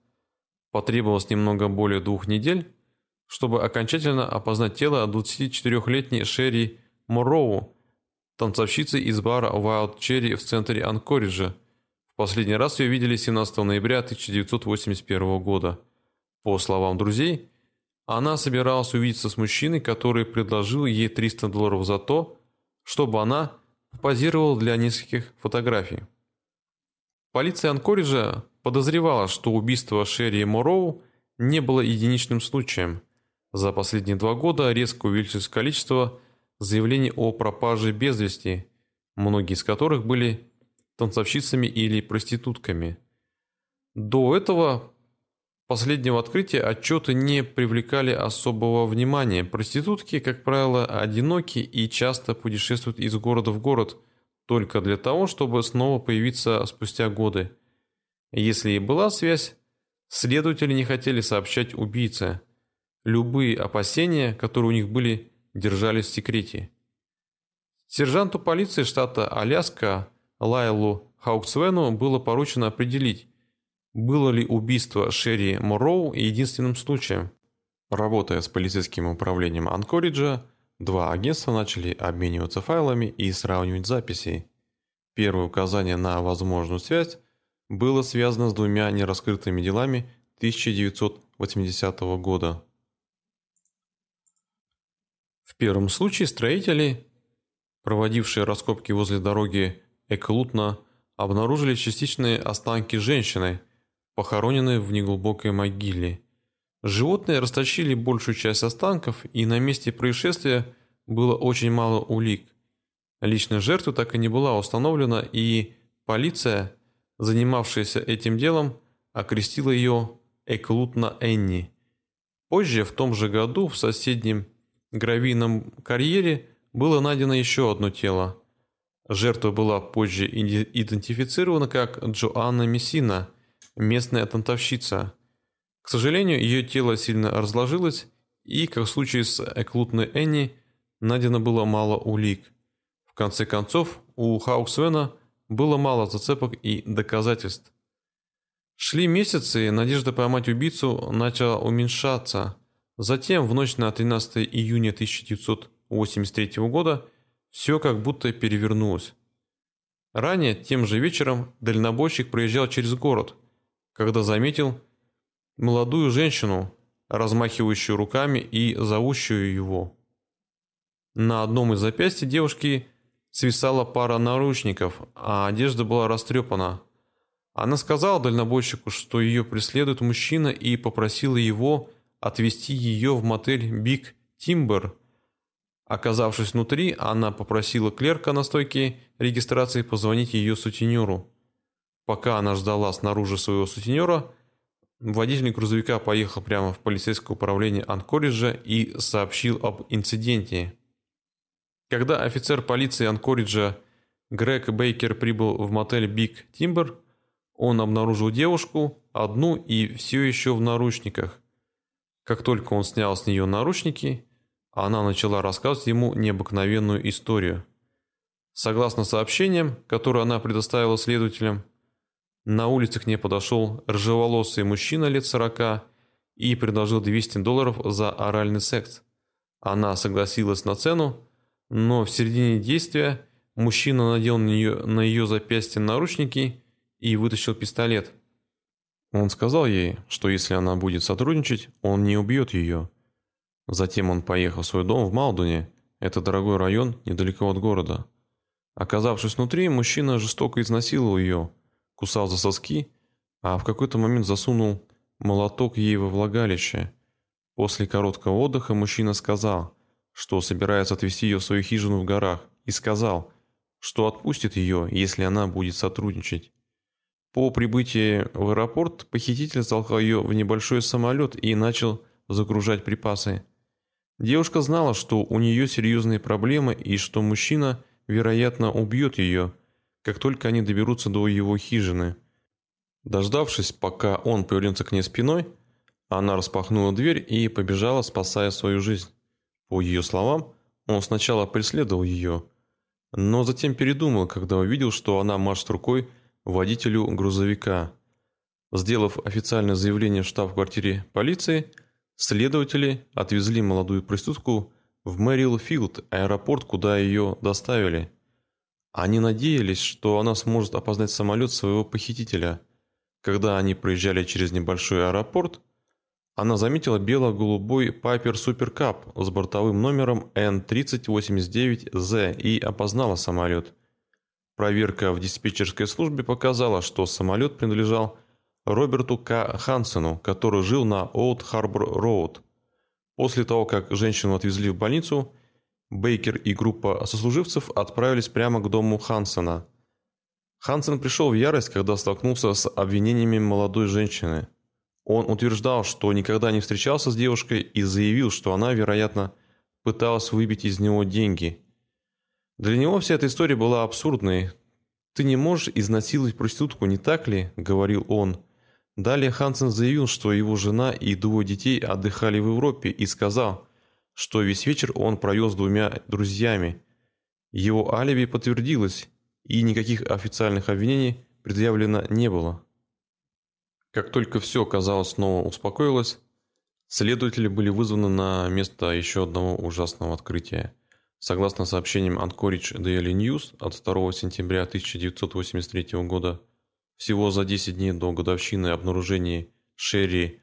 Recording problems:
high frequencies cut off; noticeable; nothing above 8 kHz

